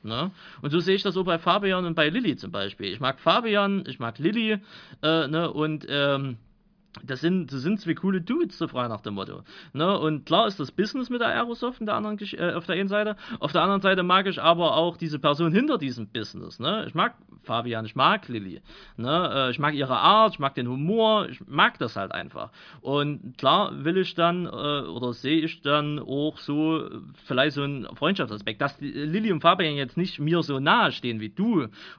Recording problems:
high frequencies cut off; noticeable; nothing above 5.5 kHz

